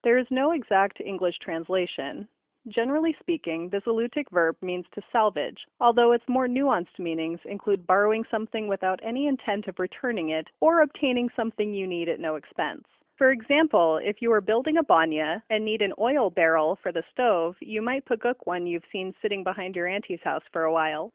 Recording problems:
phone-call audio; nothing above 3 kHz

